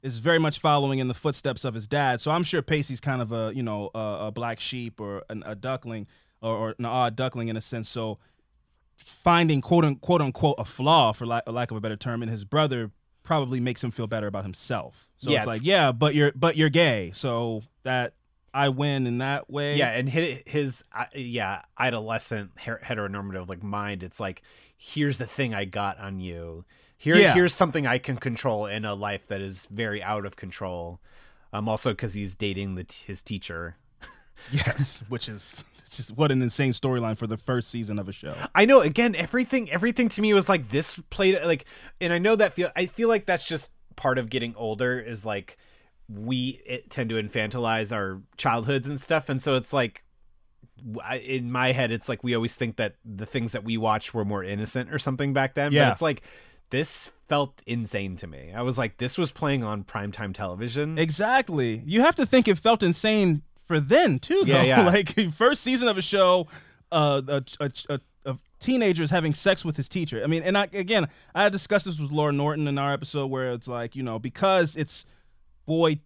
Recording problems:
high frequencies cut off; severe; nothing above 4 kHz

